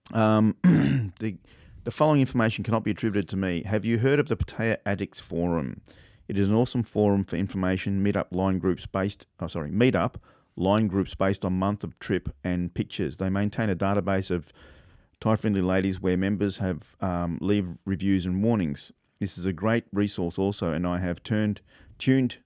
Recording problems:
high frequencies cut off; severe; nothing above 4 kHz

